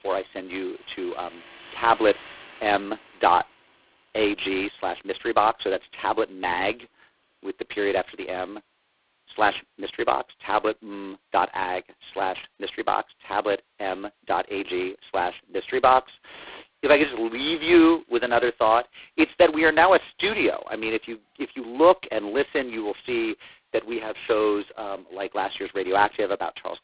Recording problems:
phone-call audio; poor line; nothing above 4 kHz
traffic noise; faint; throughout; 20 dB below the speech

